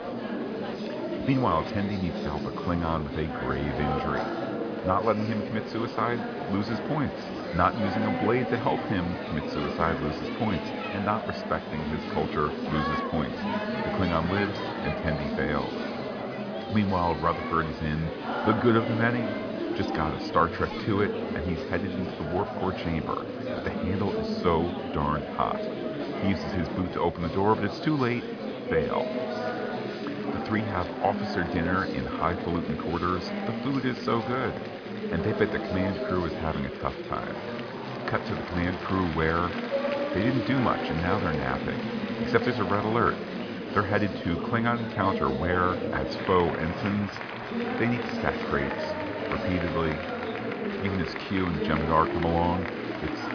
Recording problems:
high frequencies cut off; noticeable; nothing above 5.5 kHz
murmuring crowd; loud; throughout; 3 dB below the speech

